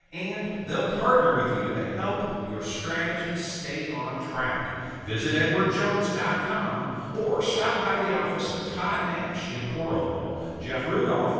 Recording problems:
room echo; strong; dies away in 2.9 s
off-mic speech; far
high frequencies cut off; noticeable; nothing above 8 kHz
voice in the background; faint; throughout; 25 dB below the speech

